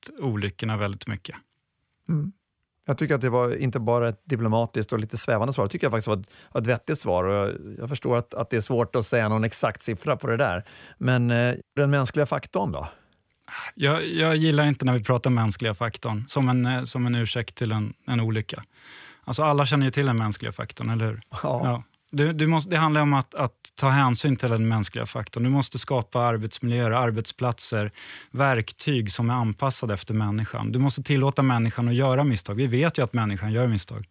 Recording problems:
high frequencies cut off; severe; nothing above 4 kHz

